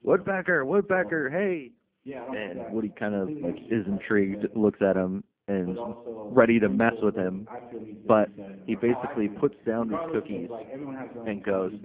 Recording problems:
phone-call audio; poor line
voice in the background; noticeable; throughout; 10 dB below the speech

